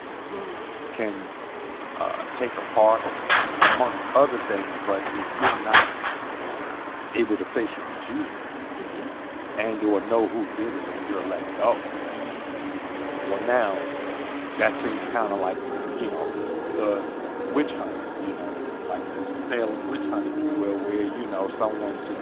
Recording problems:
phone-call audio
traffic noise; loud; throughout; 1 dB below the speech

